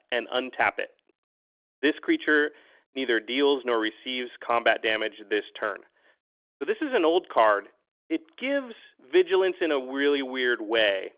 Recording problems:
phone-call audio; nothing above 3.5 kHz

